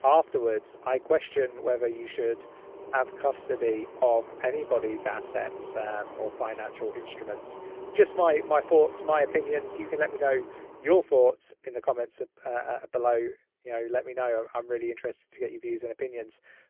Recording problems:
phone-call audio; poor line; nothing above 3 kHz
traffic noise; noticeable; until 11 s; 15 dB below the speech

